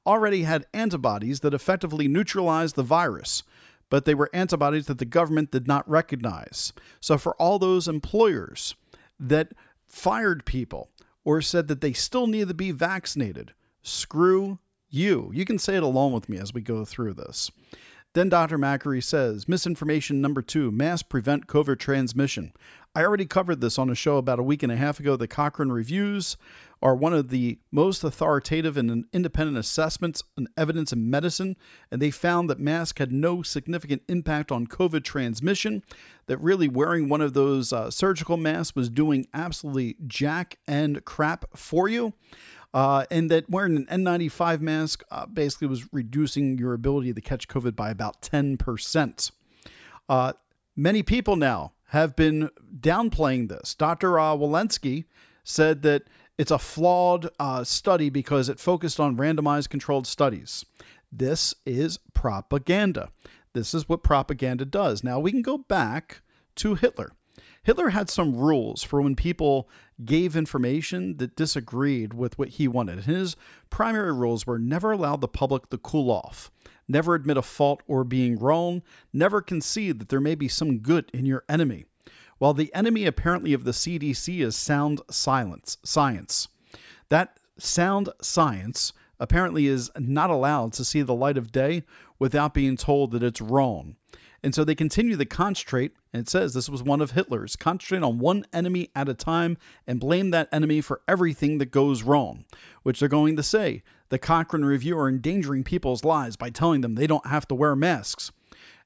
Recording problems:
high frequencies cut off; noticeable; nothing above 8 kHz

